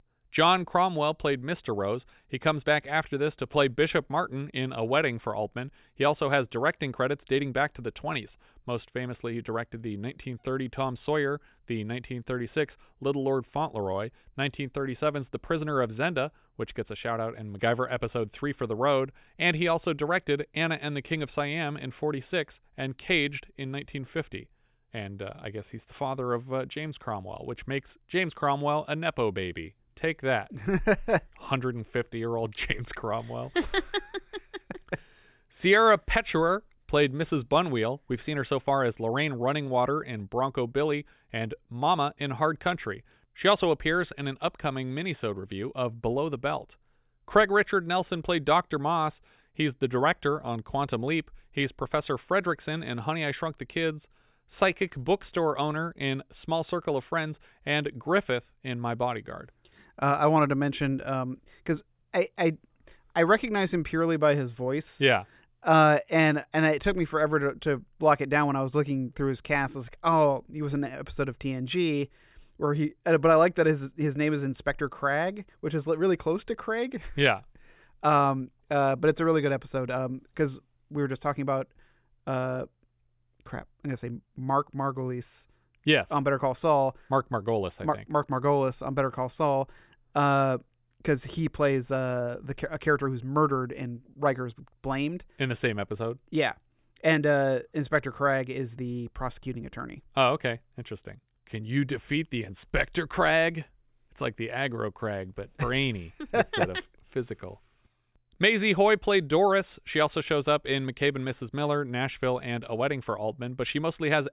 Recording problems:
high frequencies cut off; severe; nothing above 4 kHz

